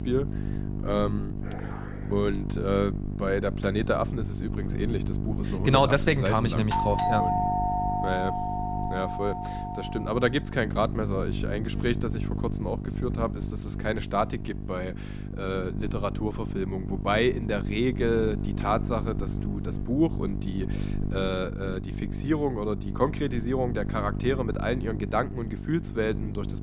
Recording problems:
high frequencies cut off; severe; nothing above 4 kHz
electrical hum; noticeable; throughout; 50 Hz, 10 dB below the speech
dog barking; faint; at 1.5 s; peak 10 dB below the speech
doorbell; loud; from 6.5 to 10 s; peak 4 dB above the speech

